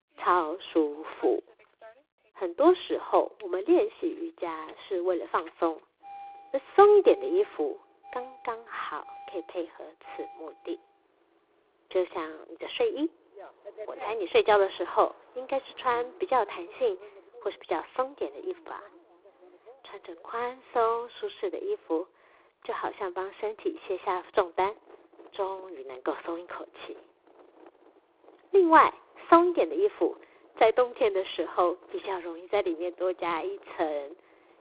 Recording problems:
phone-call audio; poor line
traffic noise; faint; throughout; 25 dB below the speech

